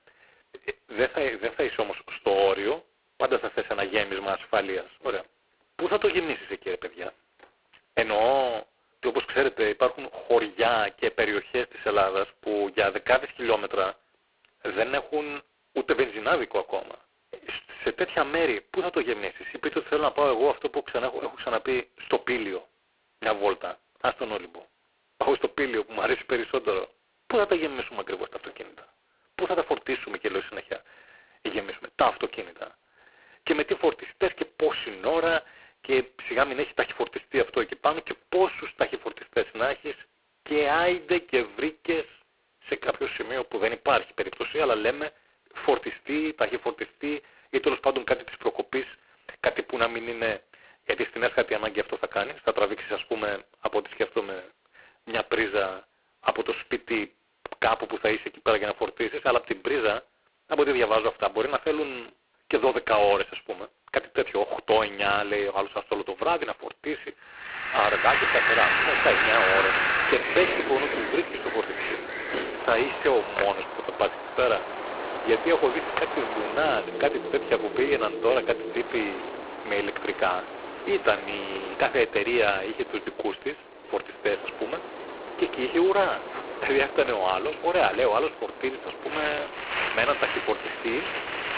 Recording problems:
phone-call audio; poor line; nothing above 4 kHz
wind in the background; loud; from 1:08 on; 2 dB below the speech

